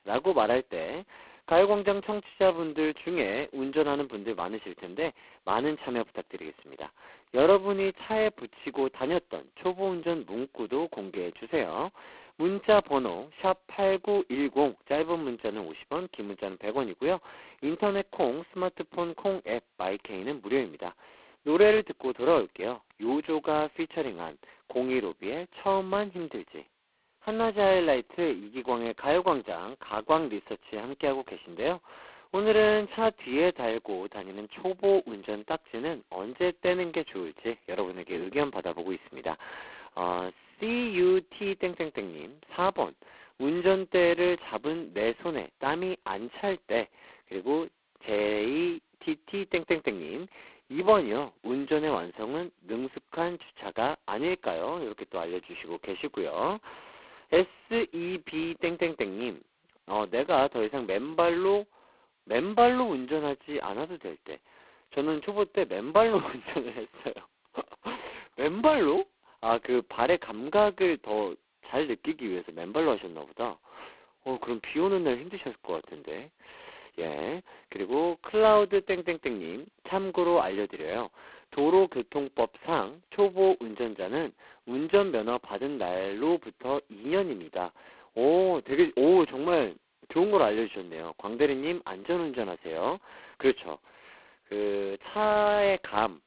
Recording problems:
phone-call audio; poor line; nothing above 4 kHz

